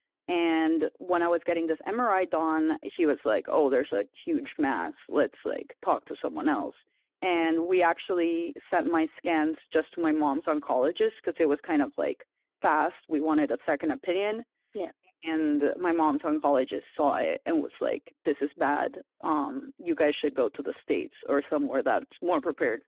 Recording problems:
phone-call audio

